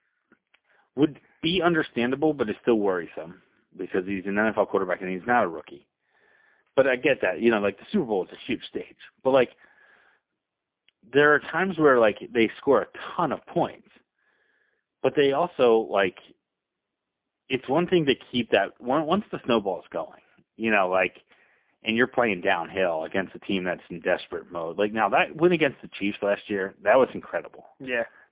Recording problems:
phone-call audio; poor line; nothing above 3.5 kHz

